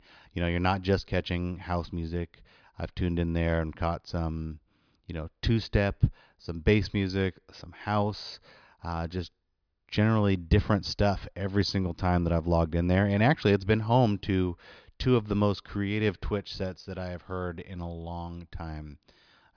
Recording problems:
high frequencies cut off; noticeable; nothing above 5.5 kHz

